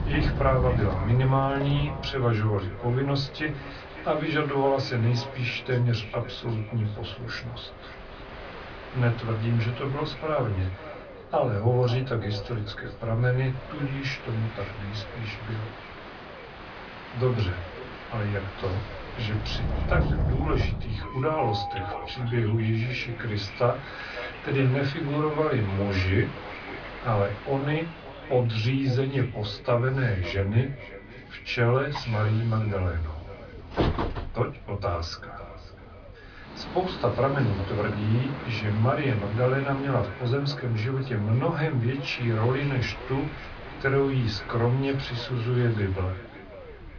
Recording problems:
off-mic speech; far
echo of what is said; noticeable; throughout; 550 ms later, 20 dB below the speech
high frequencies cut off; noticeable; nothing above 5.5 kHz
room echo; very slight; dies away in 0.2 s
train or aircraft noise; noticeable; throughout; 10 dB below the speech
low rumble; faint; throughout; 25 dB below the speech

